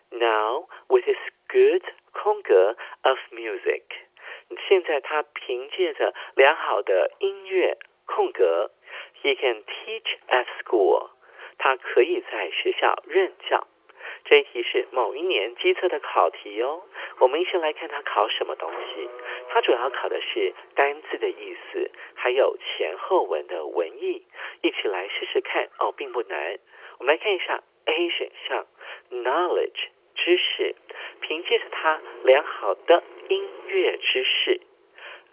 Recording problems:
phone-call audio; nothing above 3 kHz
traffic noise; faint; throughout; 20 dB below the speech

